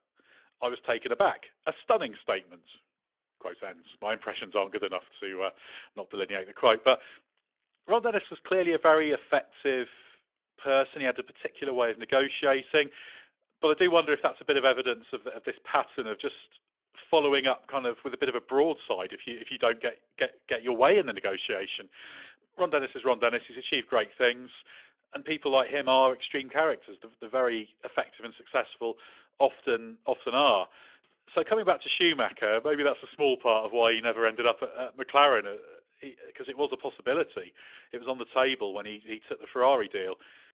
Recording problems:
phone-call audio; nothing above 3.5 kHz

